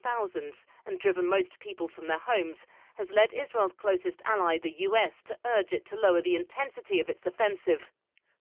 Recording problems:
phone-call audio; poor line; nothing above 3 kHz

